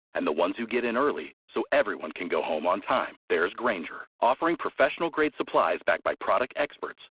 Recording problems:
phone-call audio; poor line; nothing above 4 kHz

